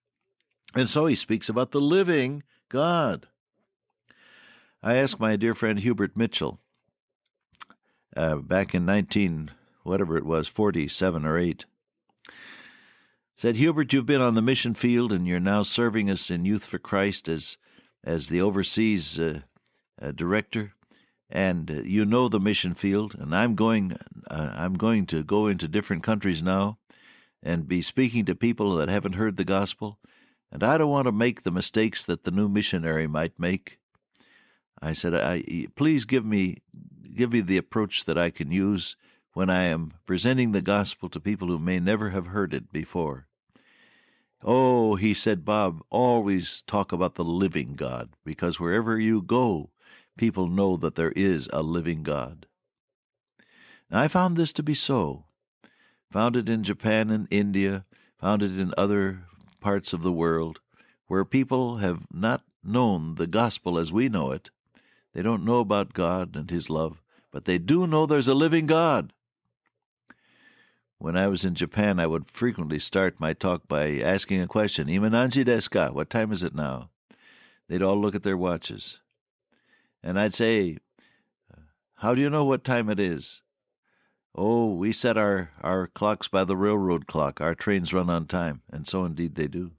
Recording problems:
high frequencies cut off; severe; nothing above 4 kHz

